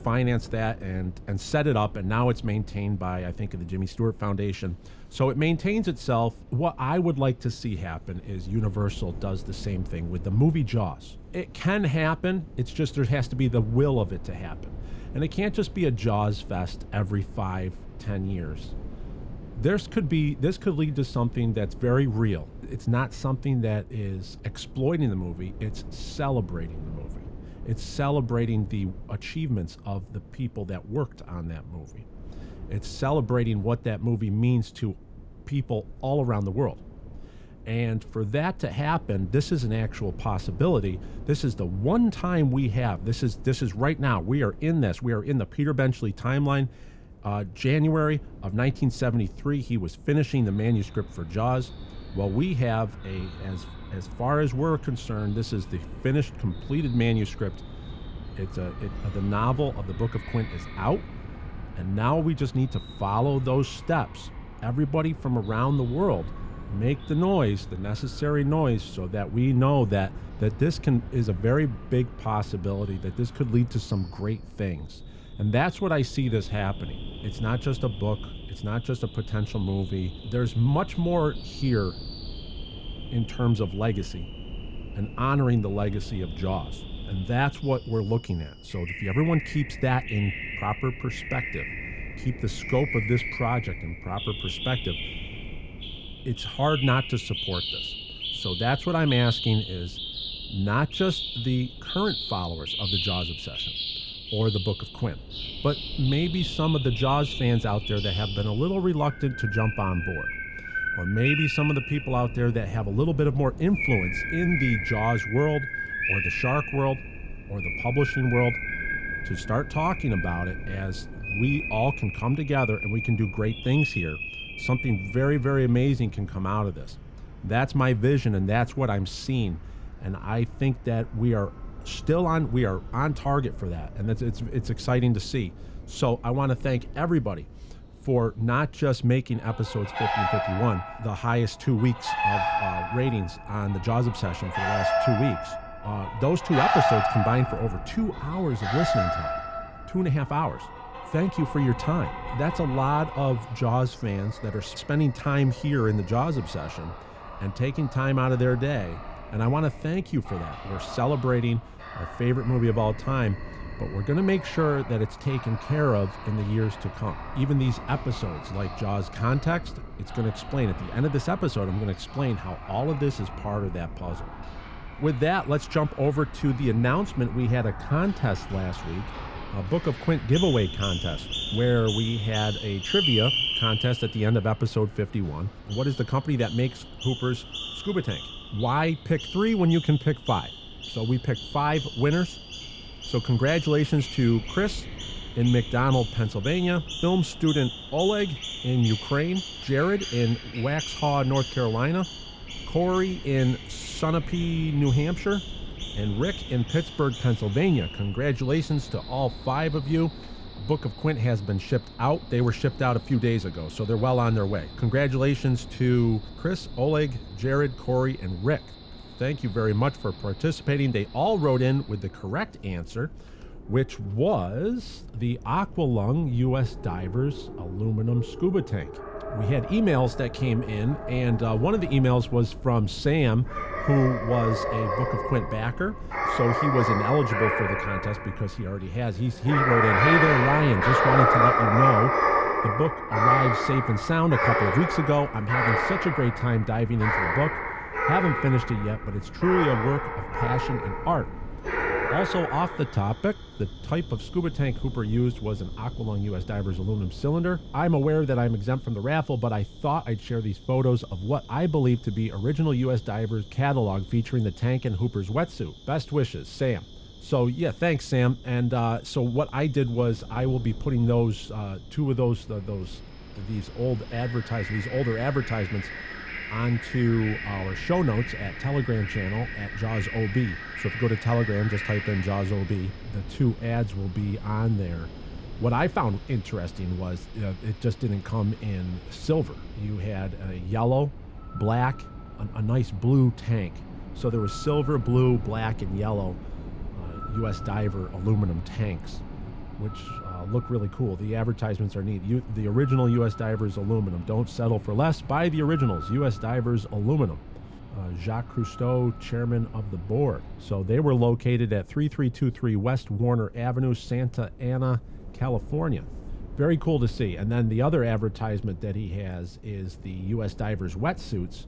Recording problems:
high frequencies cut off; noticeable; nothing above 8 kHz
animal sounds; loud; throughout; 5 dB below the speech
wind noise on the microphone; occasional gusts; 20 dB below the speech

